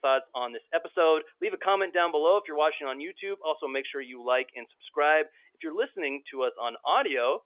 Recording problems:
phone-call audio; nothing above 3.5 kHz

